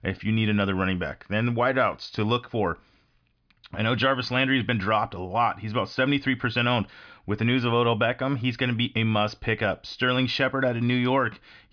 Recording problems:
high frequencies cut off; noticeable; nothing above 5.5 kHz

